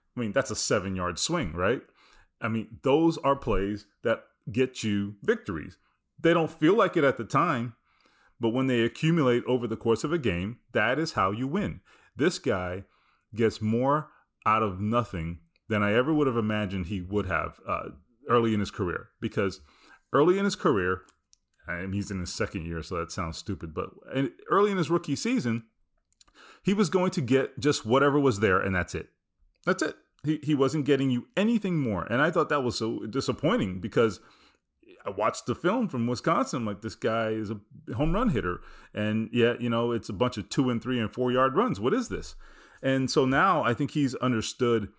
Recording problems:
high frequencies cut off; noticeable; nothing above 8 kHz

